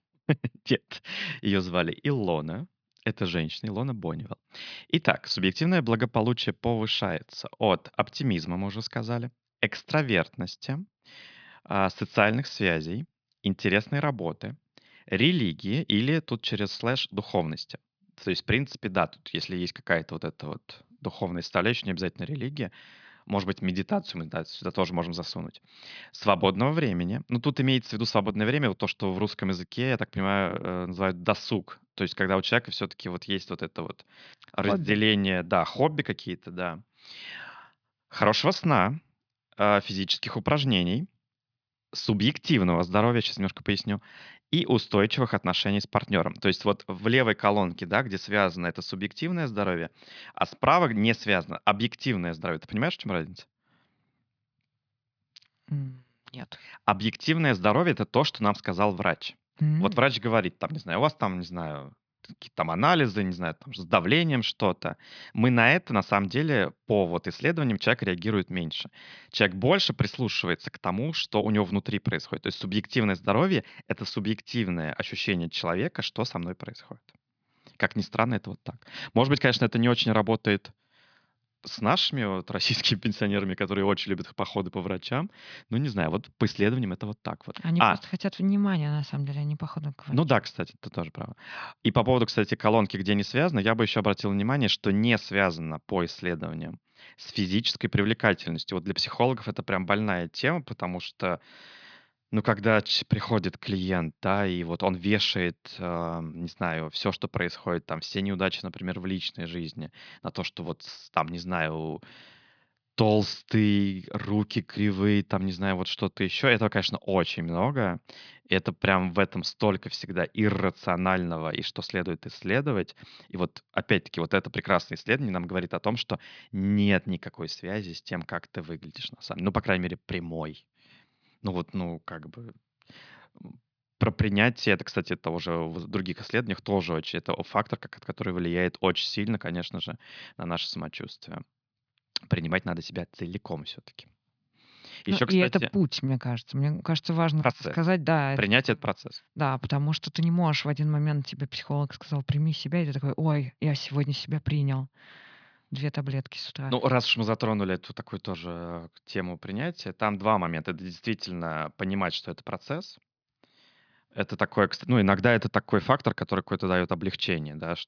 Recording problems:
high frequencies cut off; noticeable; nothing above 5.5 kHz

